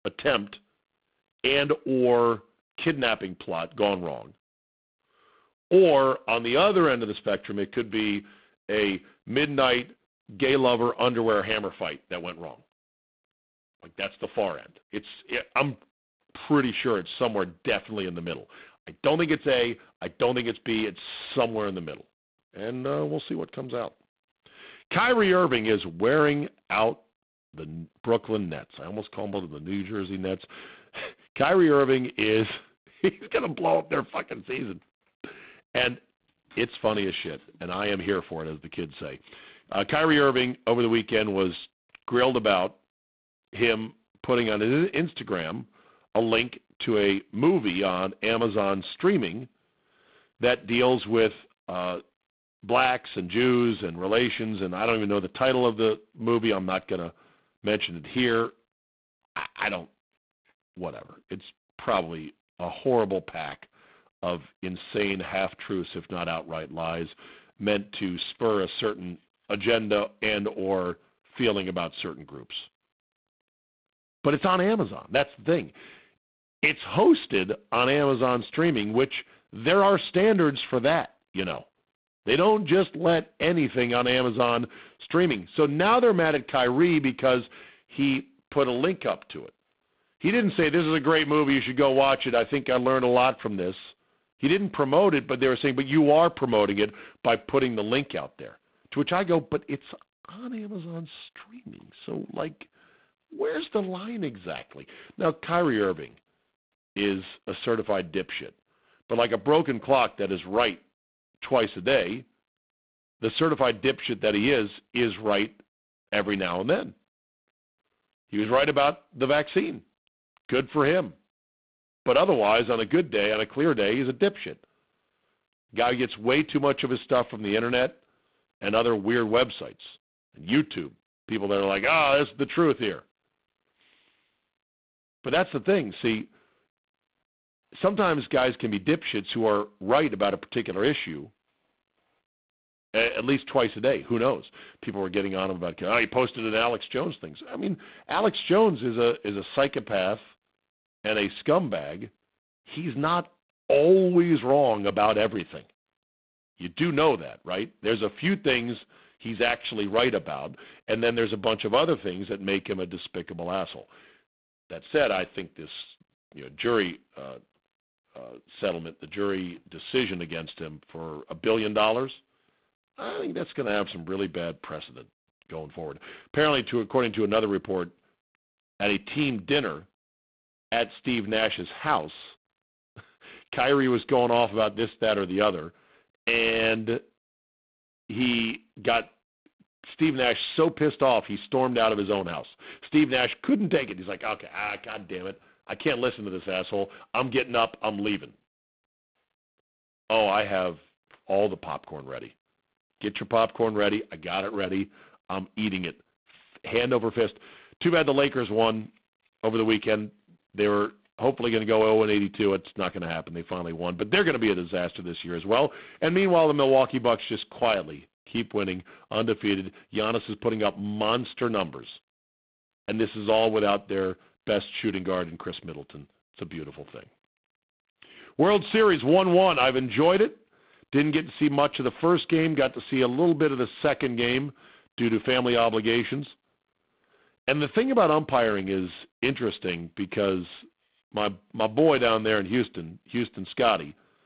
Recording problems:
phone-call audio; poor line; nothing above 3.5 kHz

